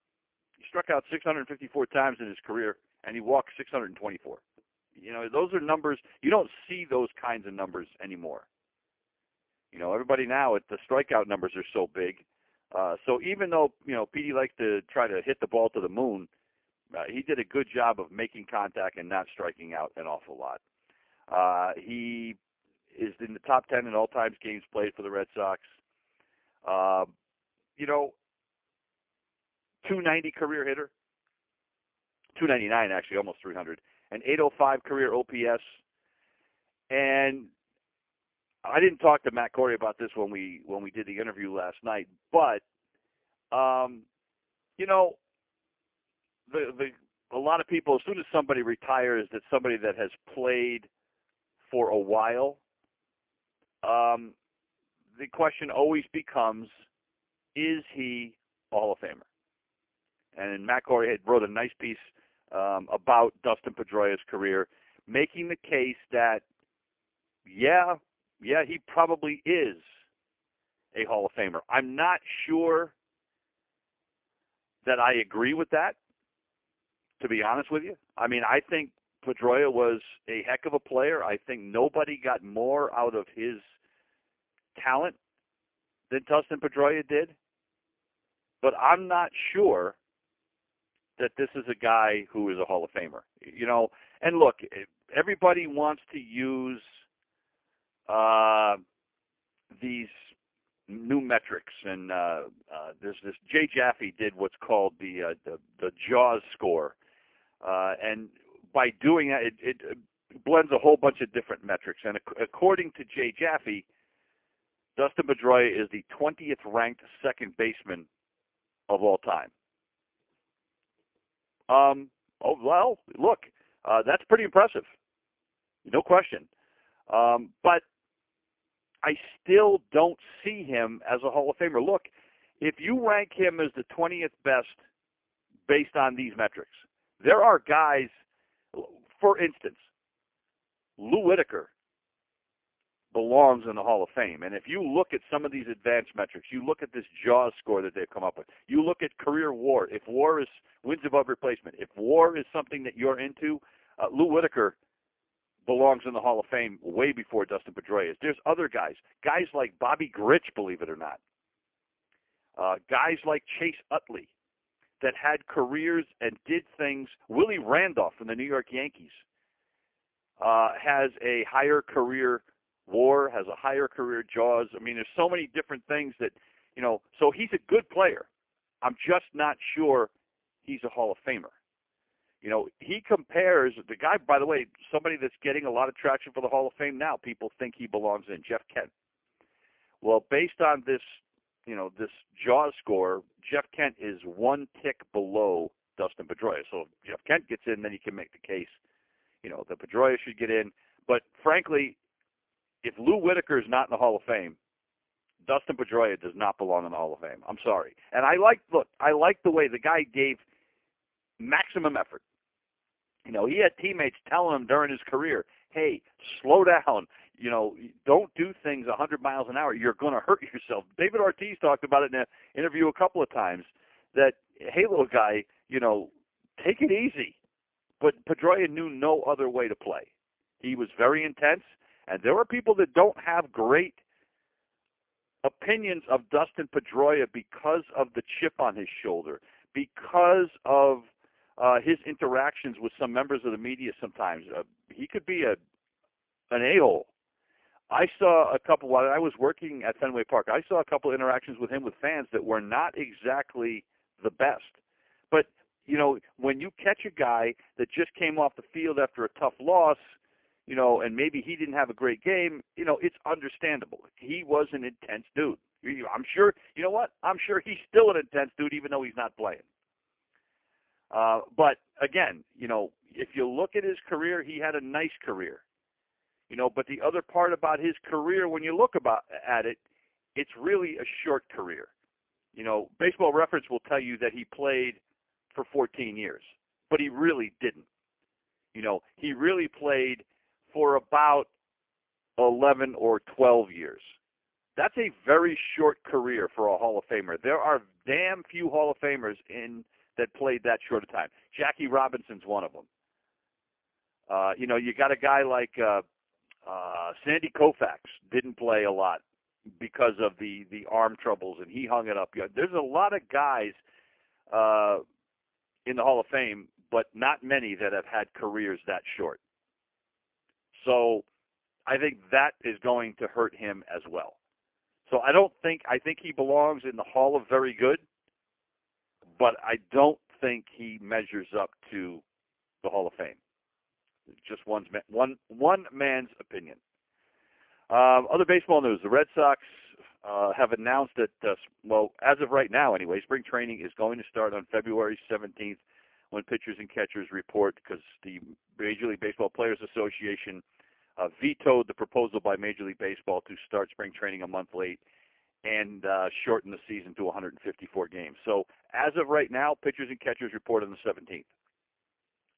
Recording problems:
phone-call audio; poor line; nothing above 3 kHz

